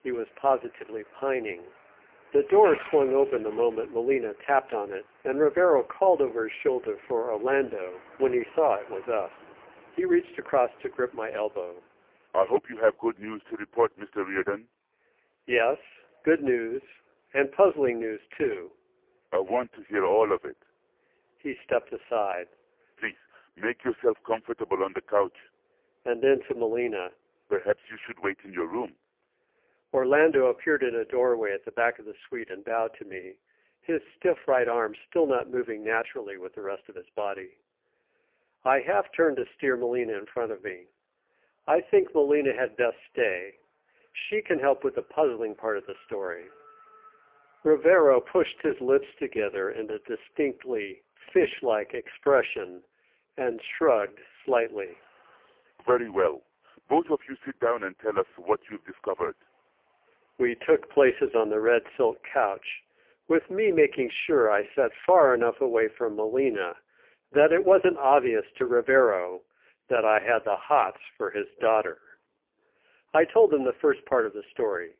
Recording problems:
phone-call audio; poor line
traffic noise; faint; throughout; 25 dB below the speech

